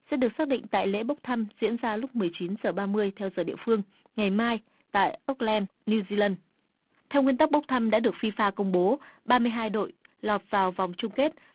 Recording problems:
phone-call audio; poor line

